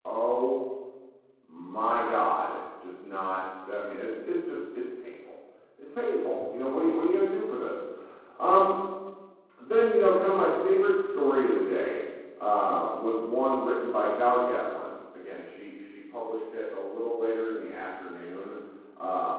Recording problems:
phone-call audio; poor line; nothing above 4 kHz
off-mic speech; far
room echo; noticeable; dies away in 1.2 s
muffled; very slightly; fading above 2 kHz

